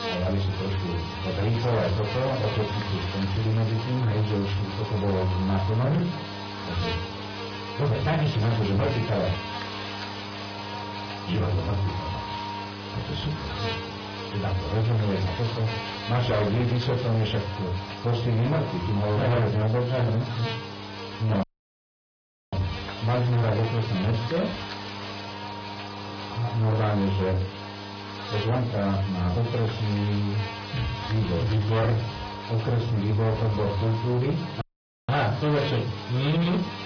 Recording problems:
distortion; heavy; 8 dB below the speech
off-mic speech; far
room echo; very slight; dies away in 0.3 s
garbled, watery; slightly; nothing above 5 kHz
high frequencies cut off; slight
electrical hum; loud; throughout; 50 Hz, 3 dB below the speech
audio cutting out; at 21 s for 1 s and at 35 s

